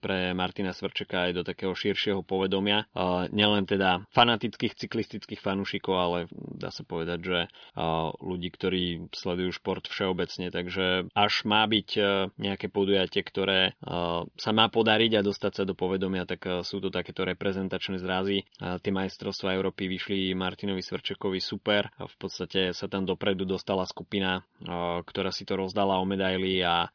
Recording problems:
high frequencies cut off; noticeable; nothing above 5.5 kHz

